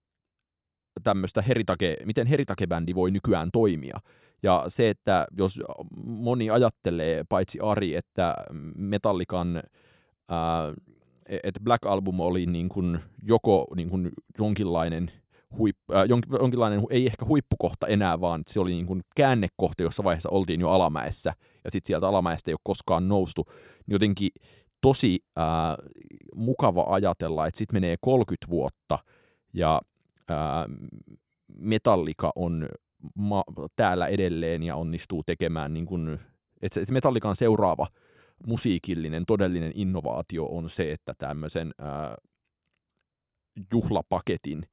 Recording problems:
high frequencies cut off; severe; nothing above 4 kHz

